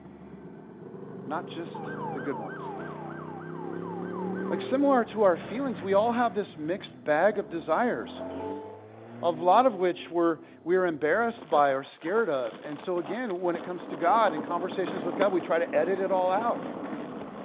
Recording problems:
phone-call audio; nothing above 3.5 kHz
traffic noise; noticeable; throughout; 10 dB below the speech
siren; faint; from 1.5 to 4.5 s; peak 10 dB below the speech
alarm; faint; at 8 s; peak 10 dB below the speech

